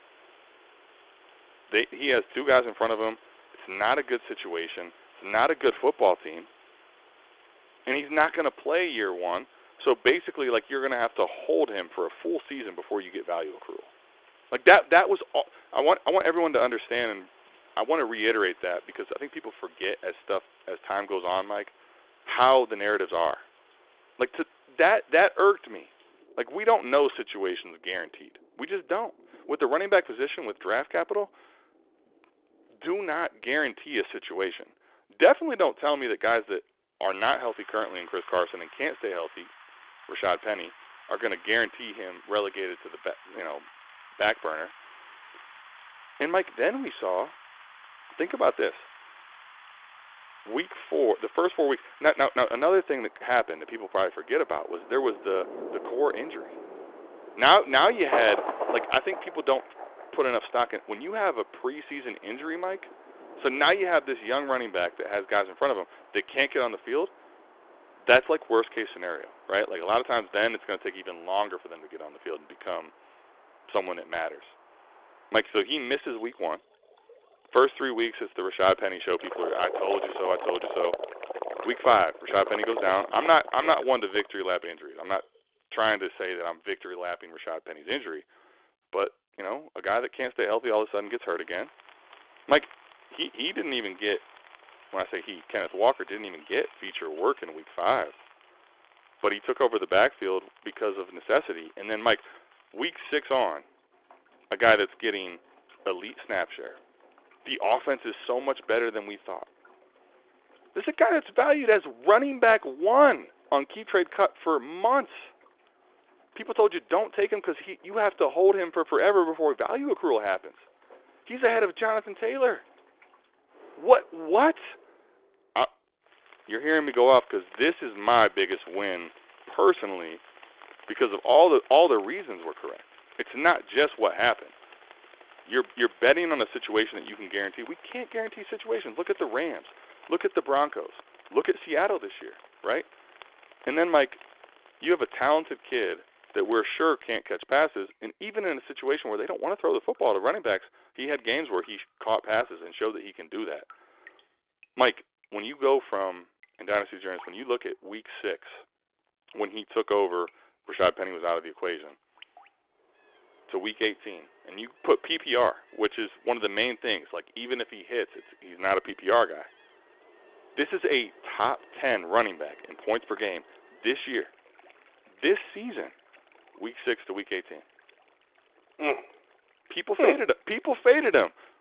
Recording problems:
phone-call audio; nothing above 3.5 kHz
rain or running water; noticeable; throughout; 20 dB below the speech

